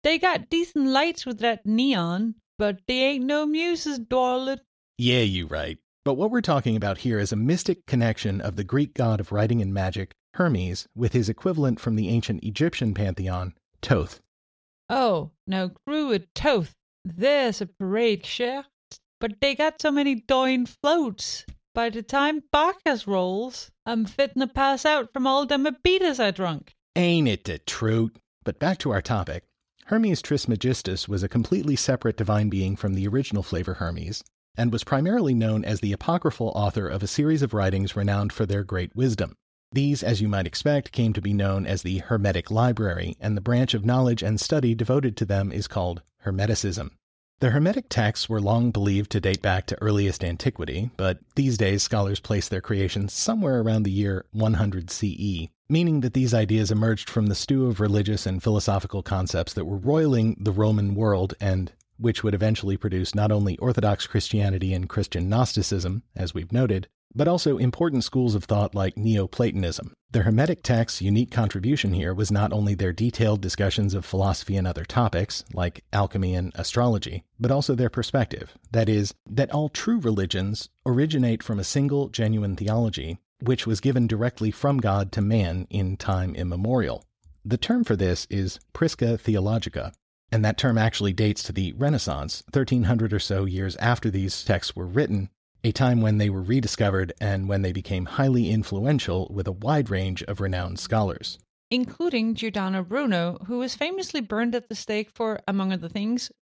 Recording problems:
high frequencies cut off; noticeable; nothing above 8 kHz

